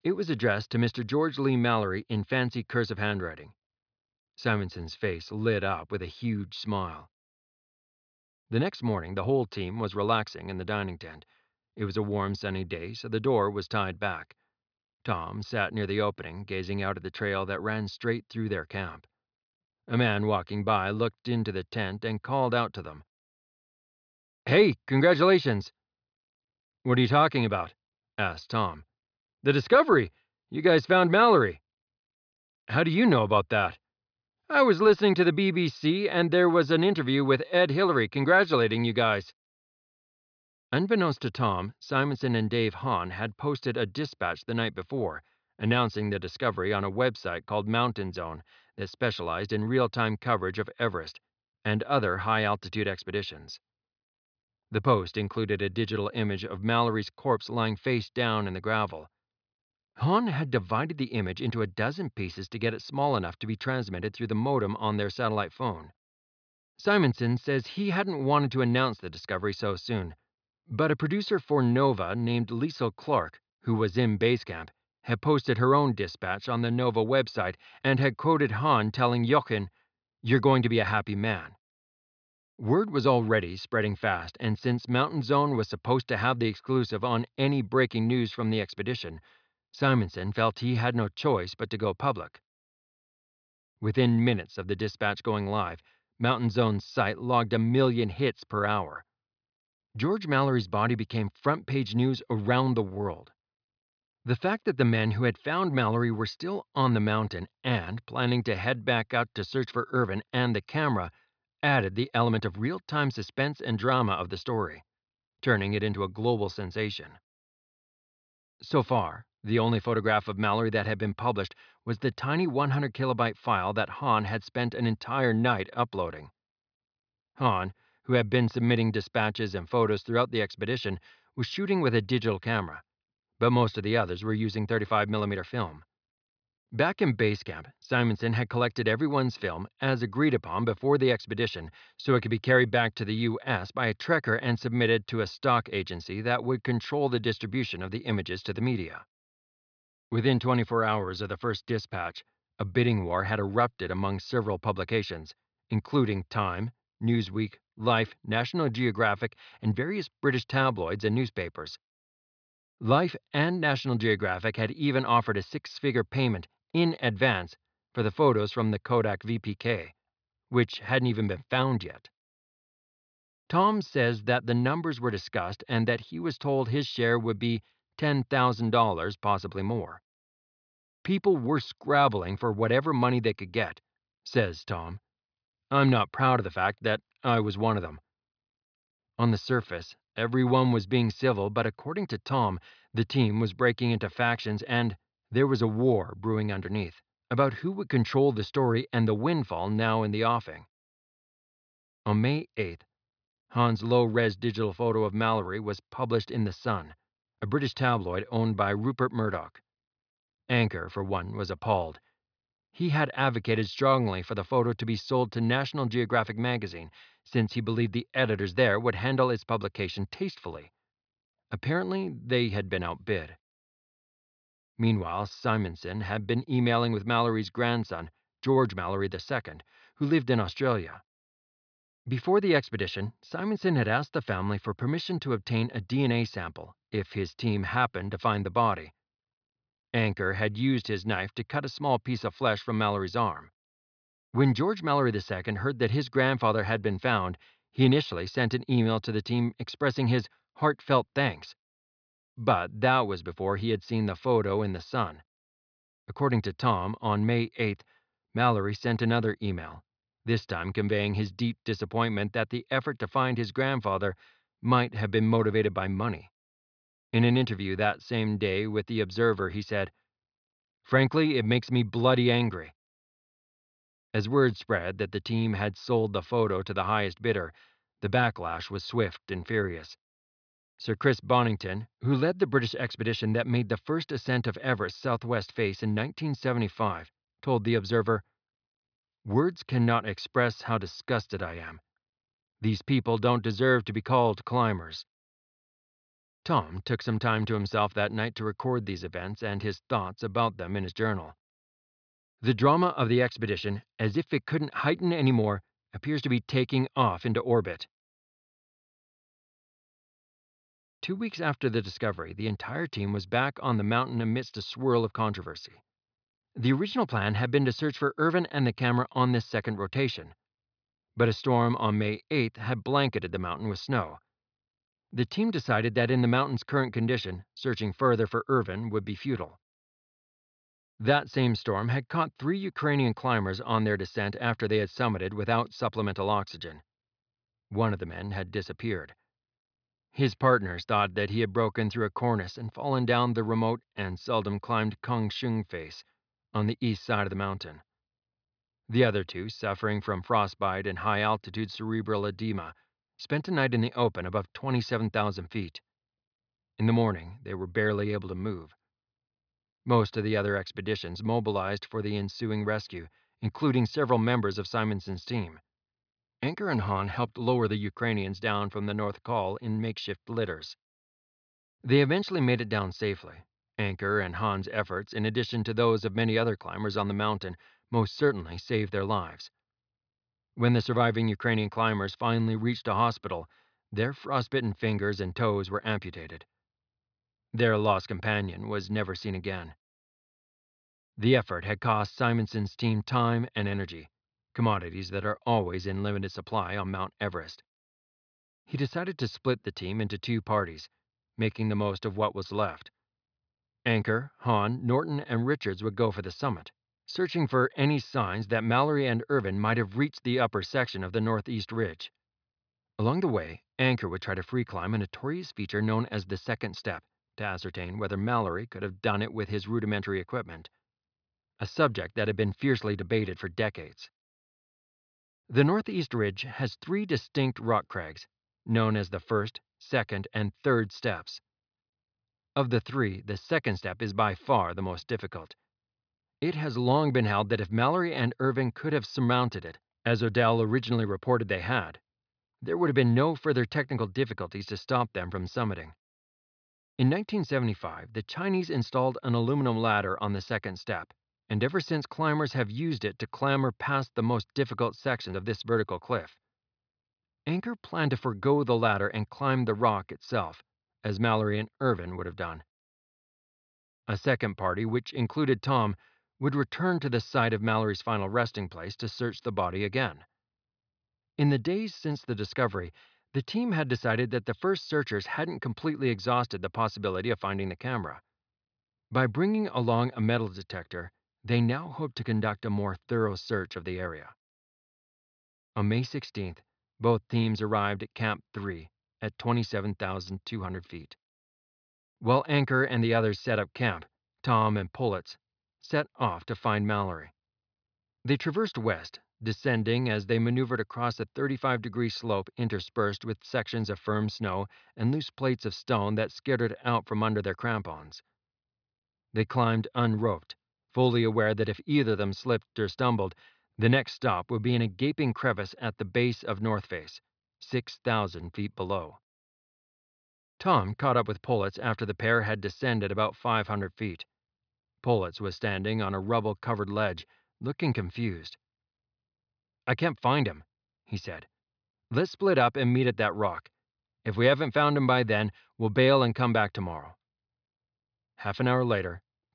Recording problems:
high frequencies cut off; noticeable; nothing above 5.5 kHz

